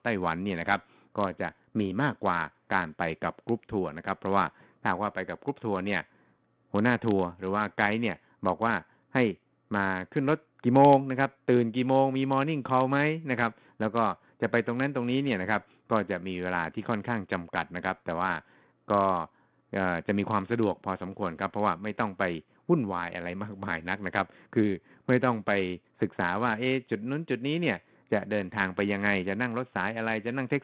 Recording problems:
phone-call audio; nothing above 4 kHz

